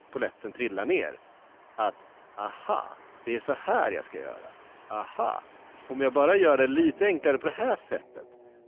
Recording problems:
phone-call audio; poor line; nothing above 3 kHz
traffic noise; faint; throughout; 25 dB below the speech

